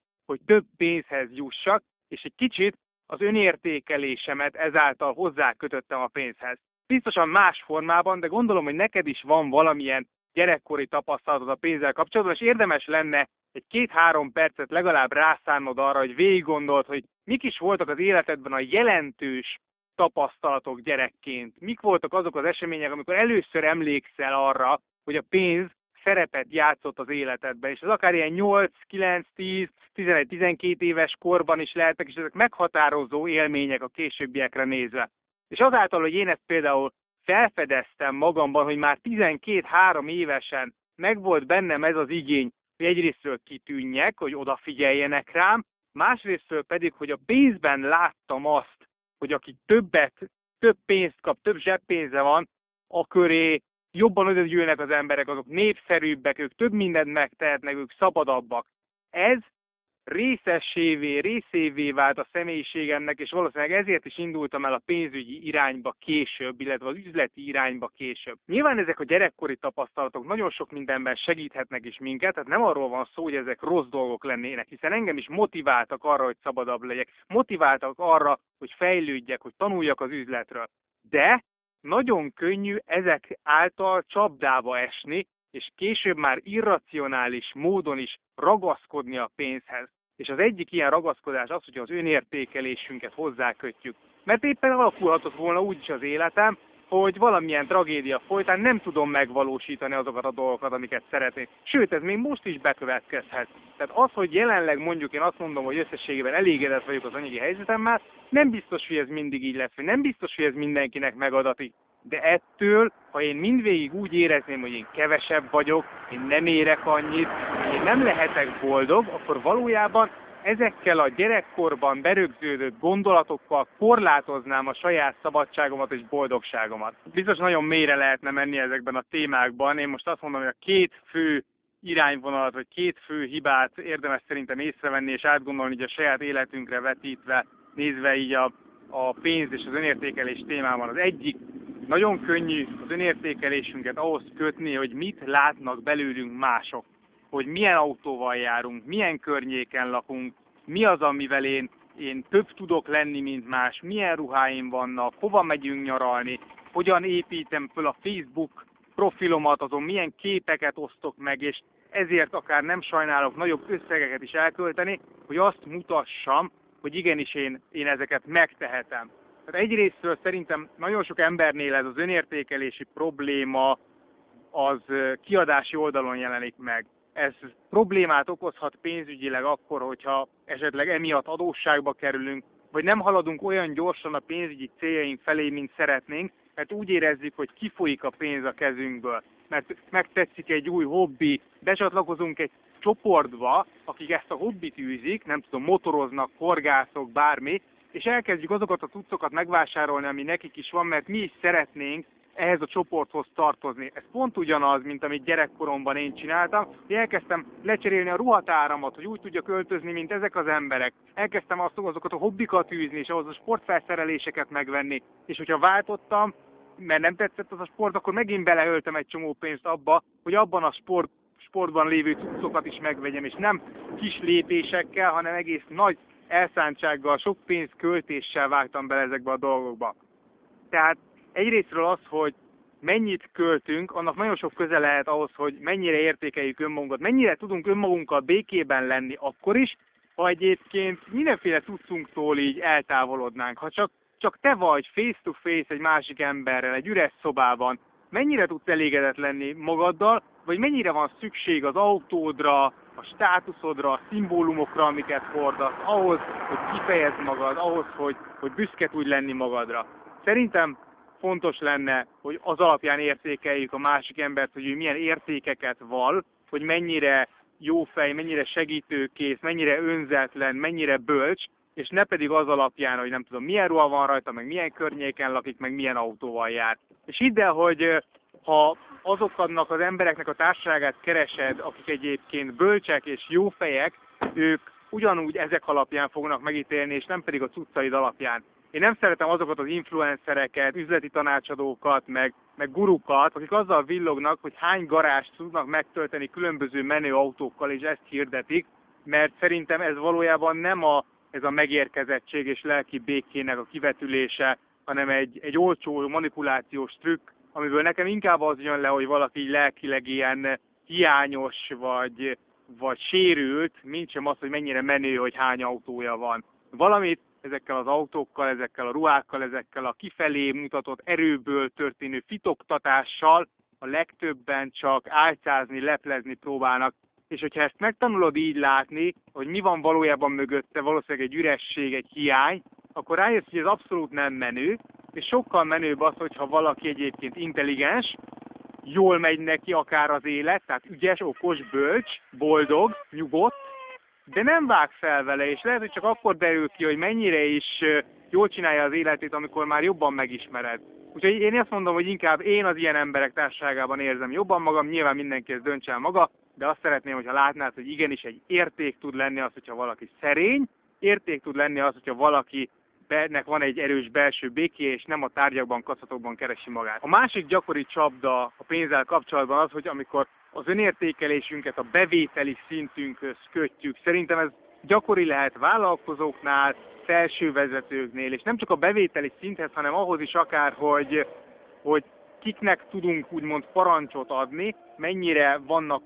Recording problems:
phone-call audio; nothing above 3.5 kHz
traffic noise; noticeable; from 1:33 on; 20 dB below the speech

